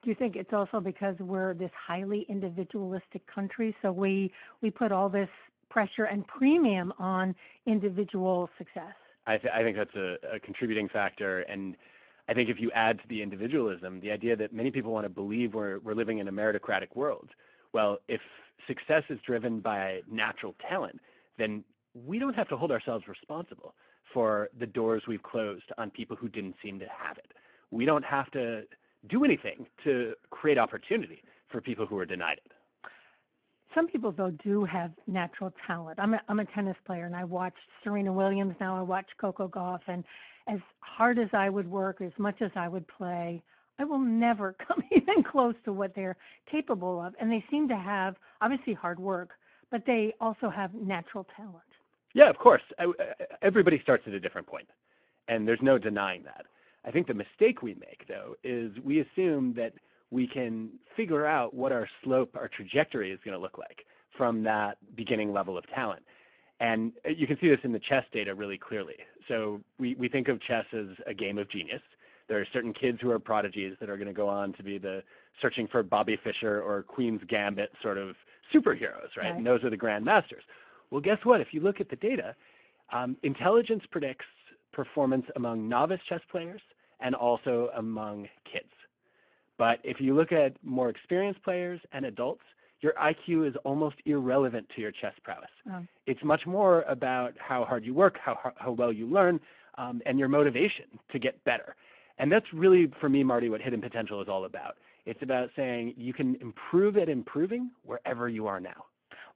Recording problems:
phone-call audio

